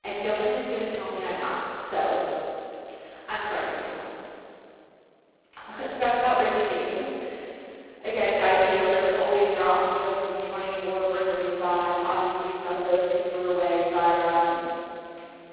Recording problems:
phone-call audio; poor line; nothing above 4 kHz
room echo; strong; dies away in 2.7 s
off-mic speech; far

